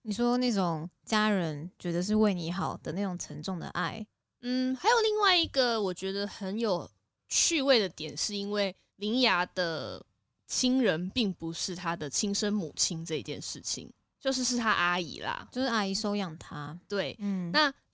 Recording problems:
high frequencies cut off; noticeable; nothing above 8 kHz

